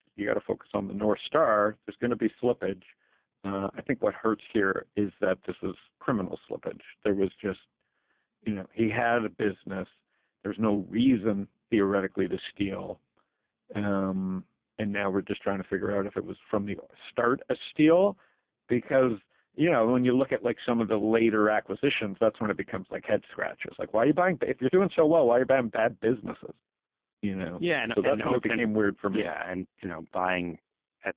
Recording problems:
phone-call audio; poor line

